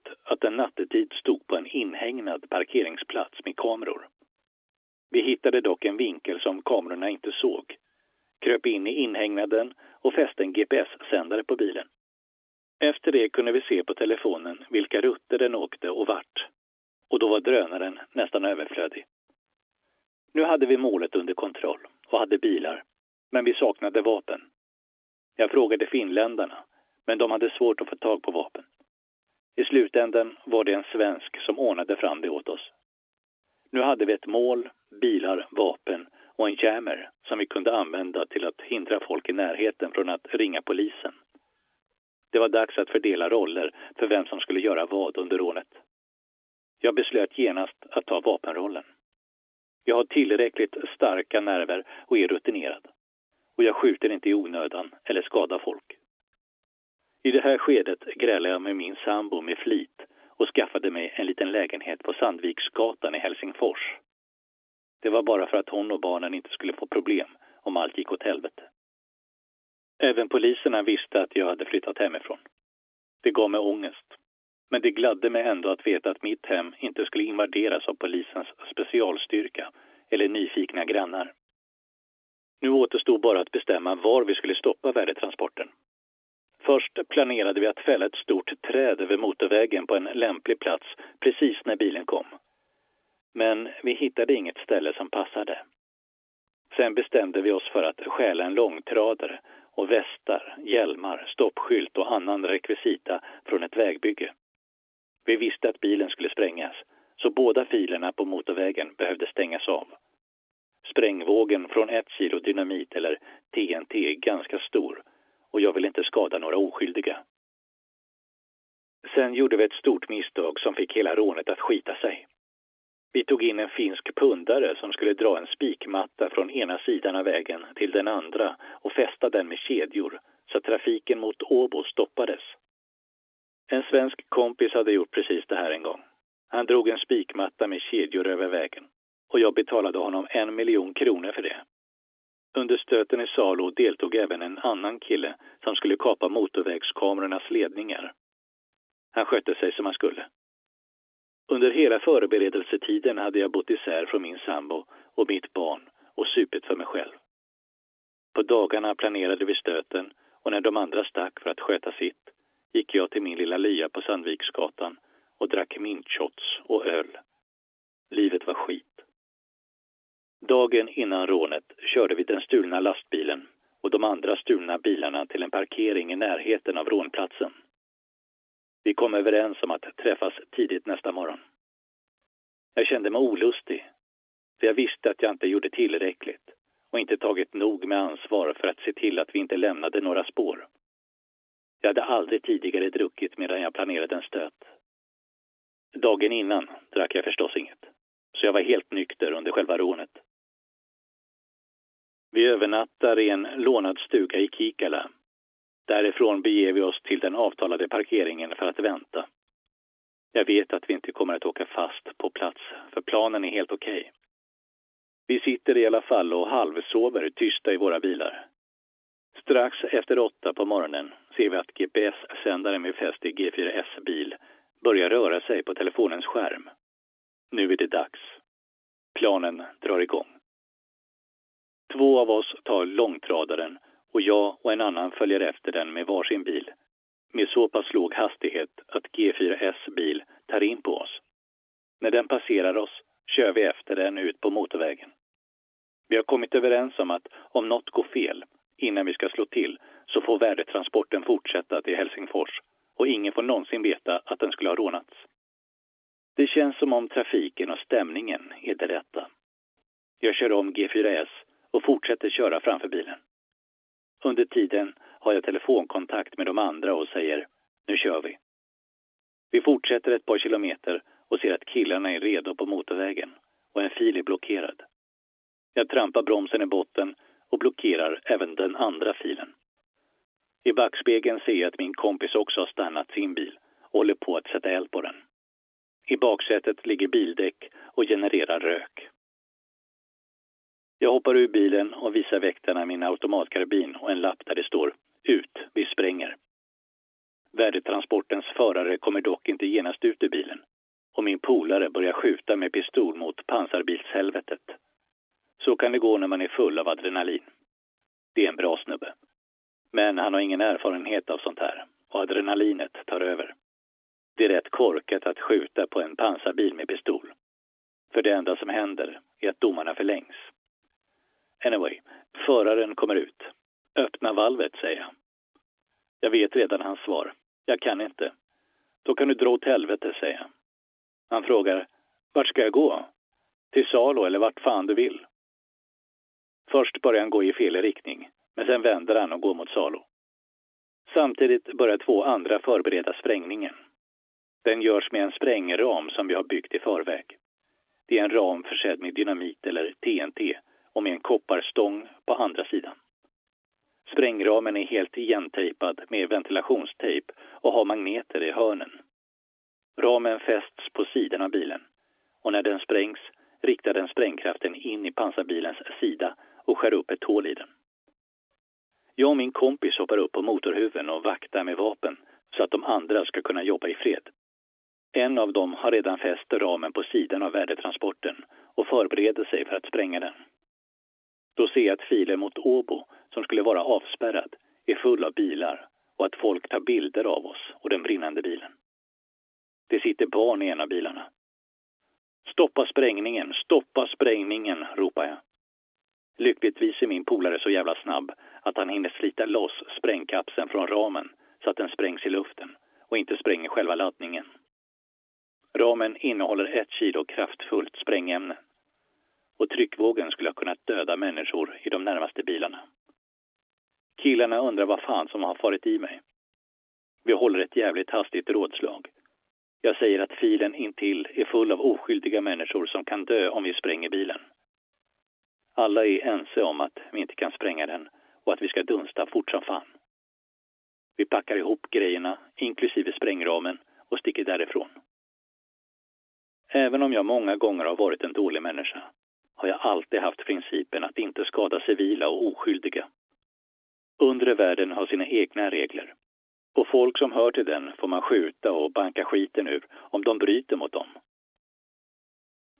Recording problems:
phone-call audio; nothing above 3.5 kHz

